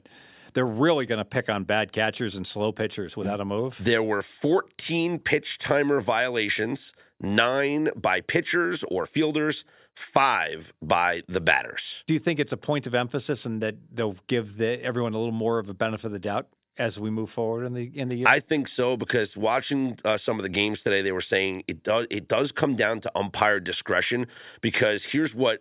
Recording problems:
high frequencies cut off; severe; nothing above 4 kHz

